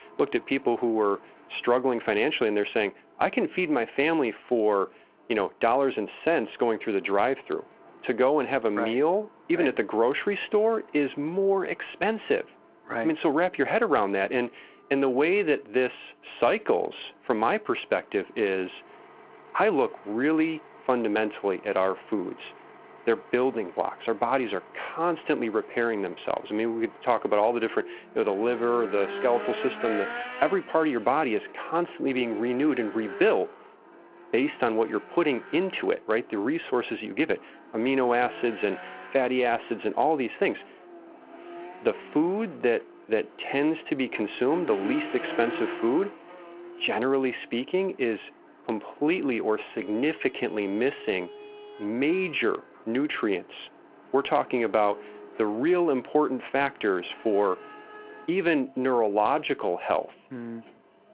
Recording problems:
phone-call audio
traffic noise; noticeable; throughout; 15 dB below the speech

